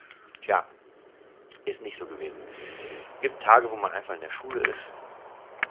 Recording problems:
phone-call audio; nothing above 3 kHz
wind in the background; noticeable; throughout; 10 dB below the speech

